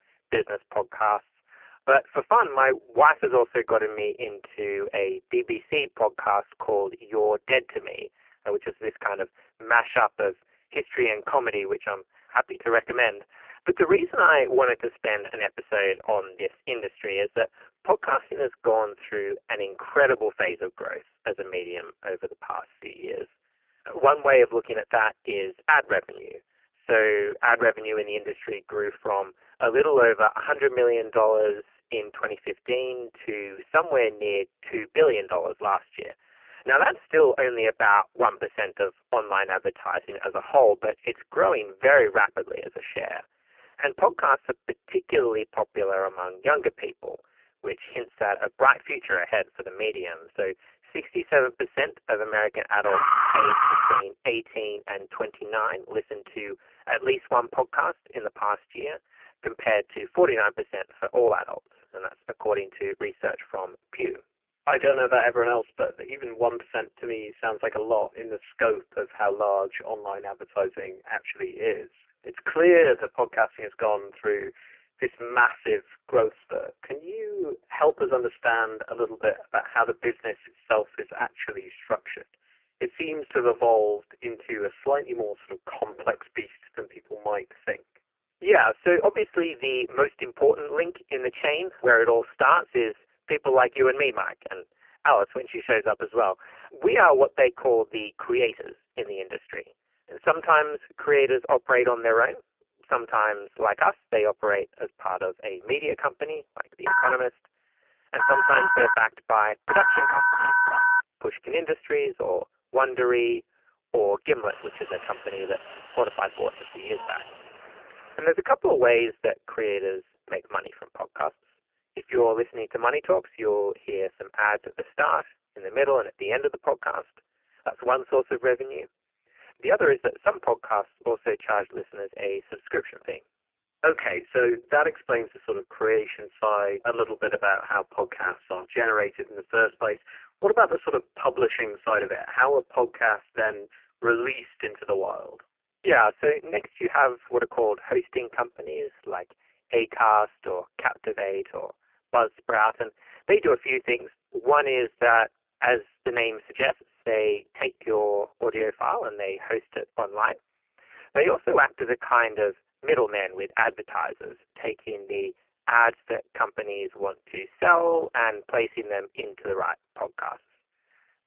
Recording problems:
phone-call audio; poor line; nothing above 3 kHz
thin; very; fading below 300 Hz
alarm; loud; from 53 to 54 s; peak 7 dB above the speech
phone ringing; loud; from 1:47 to 1:51; peak 6 dB above the speech
alarm; faint; from 1:54 to 1:58; peak 15 dB below the speech

